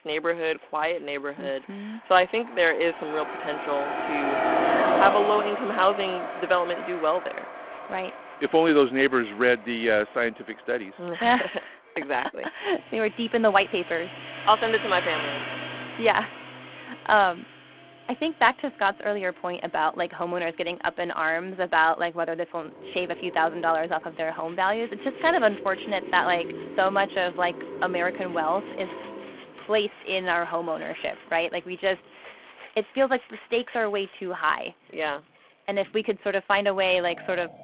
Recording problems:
phone-call audio
traffic noise; loud; throughout; 6 dB below the speech
background music; faint; throughout; 25 dB below the speech

